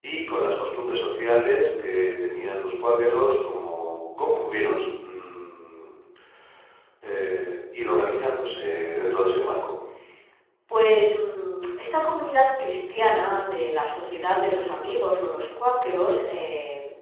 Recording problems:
room echo; noticeable; dies away in 0.8 s
phone-call audio
off-mic speech; somewhat distant

